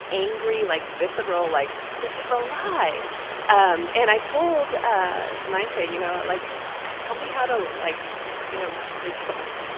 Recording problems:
phone-call audio; nothing above 3 kHz
hiss; loud; throughout; 7 dB below the speech

